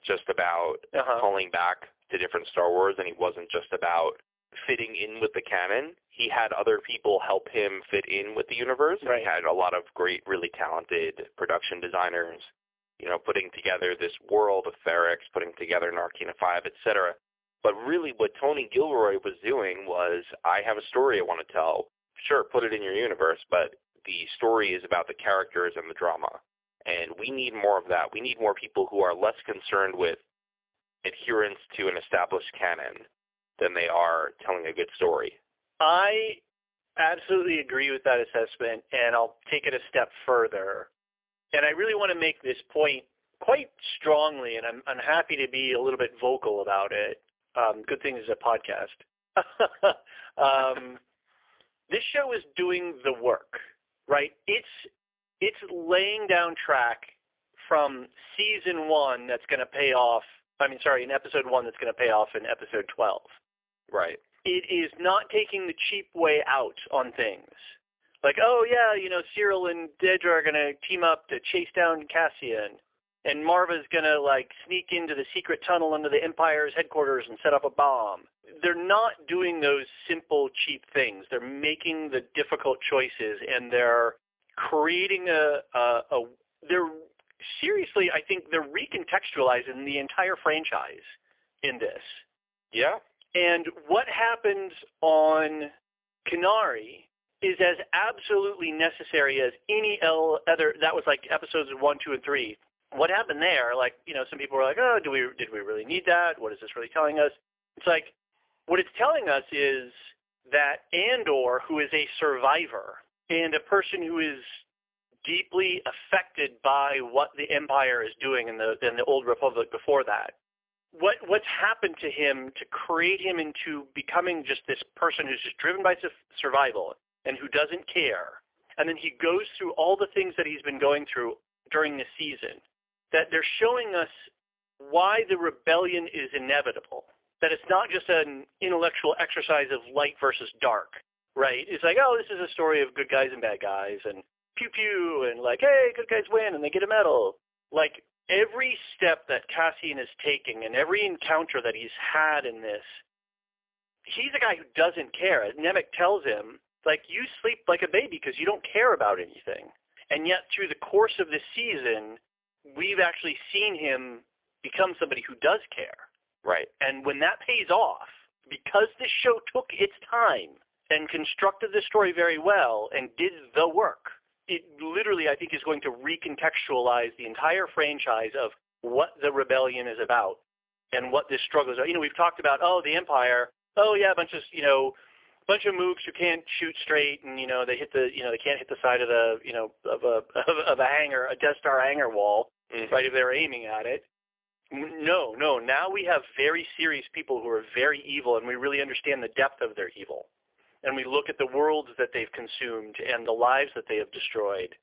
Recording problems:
phone-call audio; poor line; nothing above 3.5 kHz

